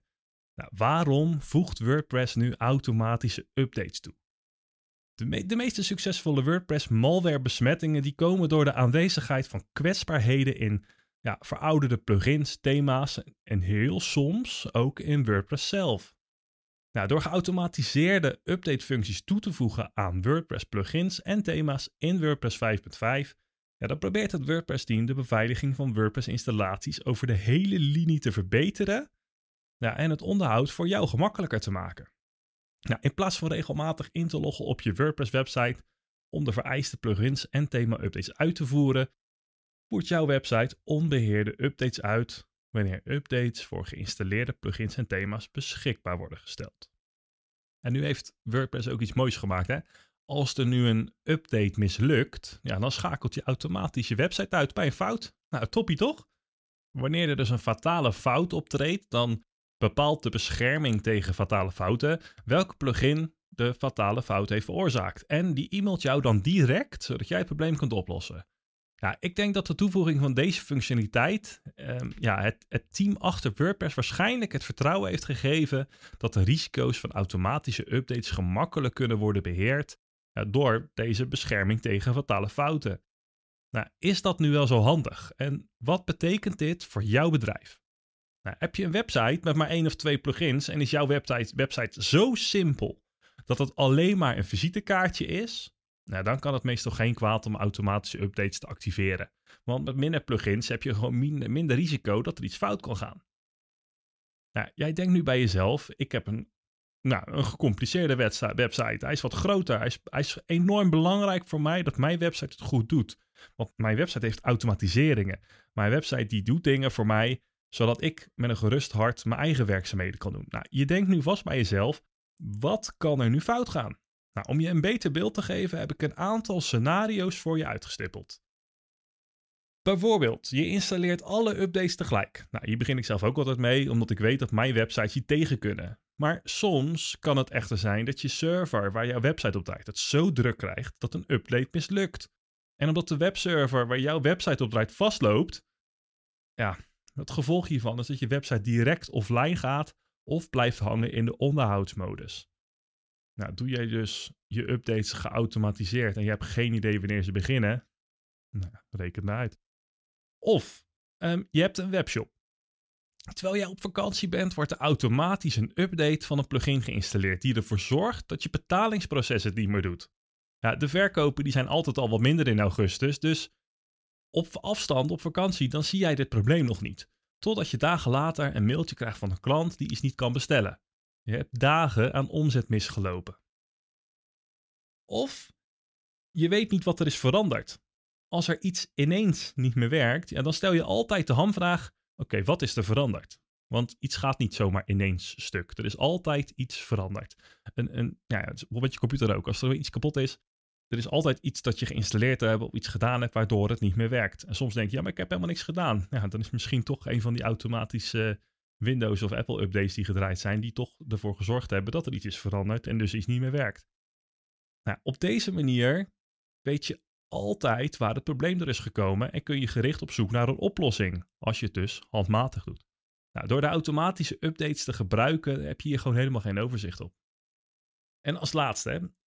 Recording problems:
high frequencies cut off; noticeable; nothing above 8 kHz

